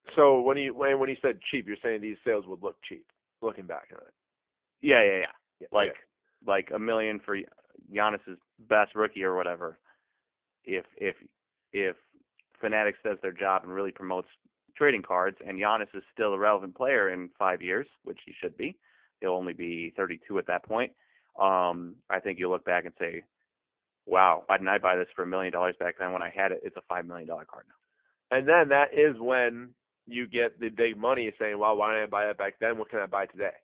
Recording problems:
phone-call audio; poor line; nothing above 3 kHz

